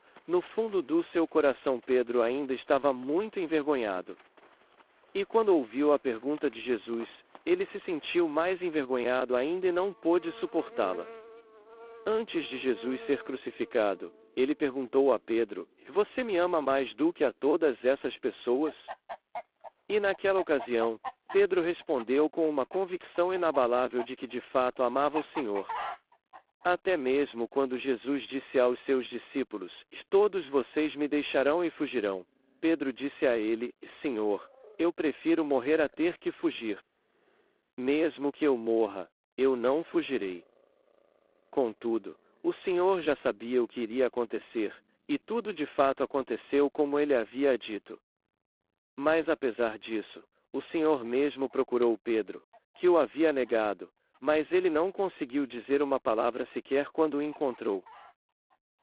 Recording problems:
phone-call audio; poor line; nothing above 4 kHz
animal sounds; noticeable; throughout; 20 dB below the speech

